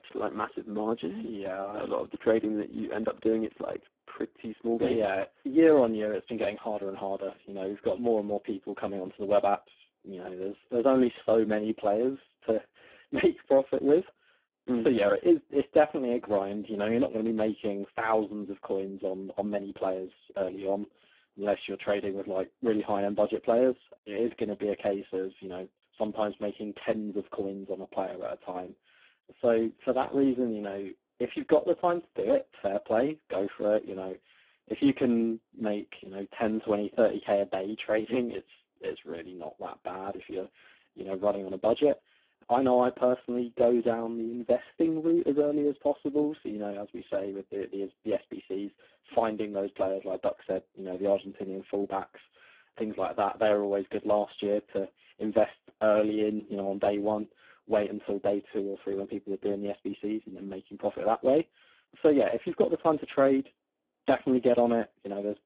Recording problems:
phone-call audio; poor line

